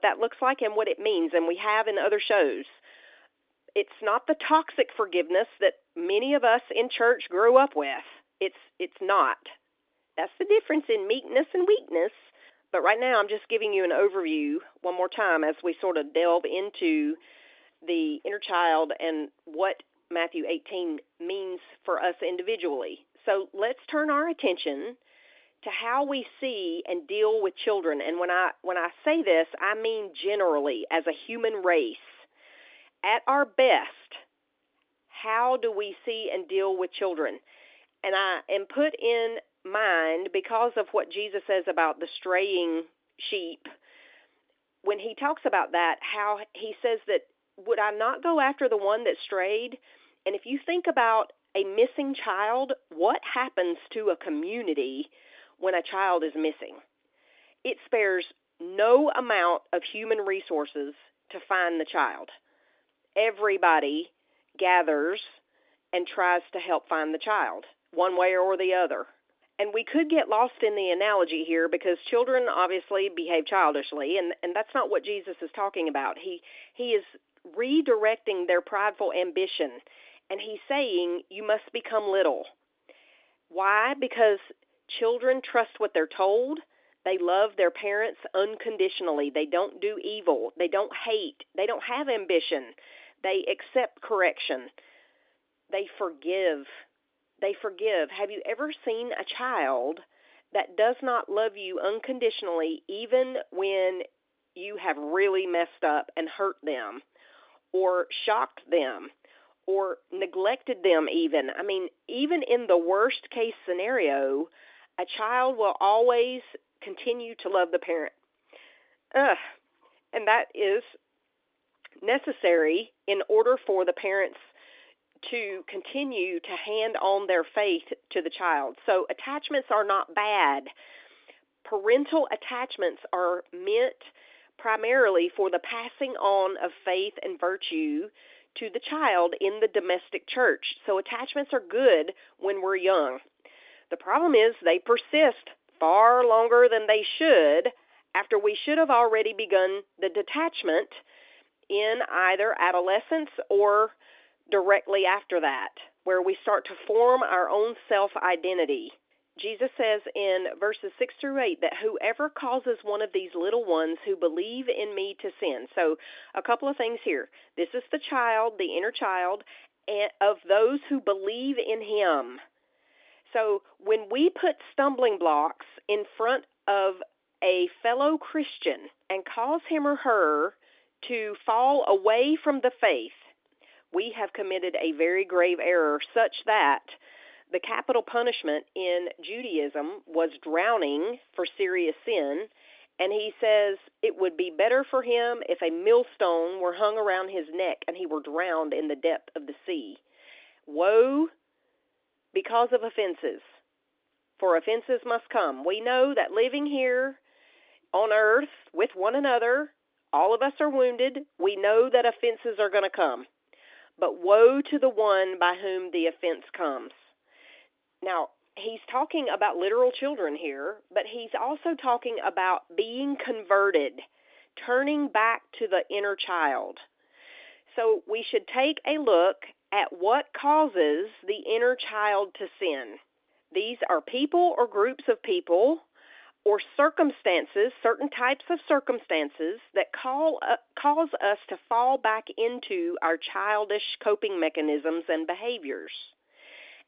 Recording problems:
phone-call audio; nothing above 3 kHz

